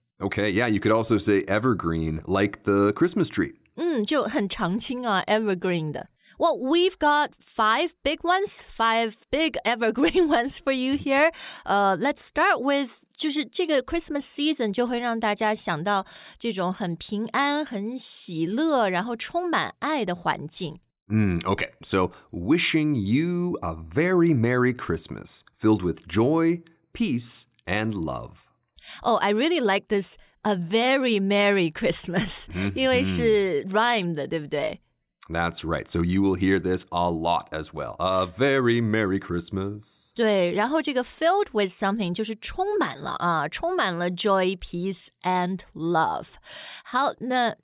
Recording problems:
high frequencies cut off; severe; nothing above 4 kHz

